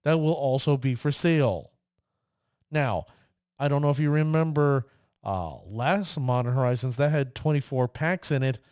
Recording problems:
high frequencies cut off; severe; nothing above 4 kHz

